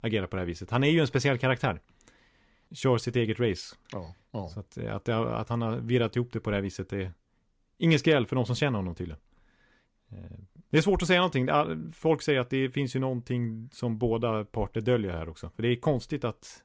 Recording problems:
high frequencies cut off; noticeable; nothing above 8 kHz

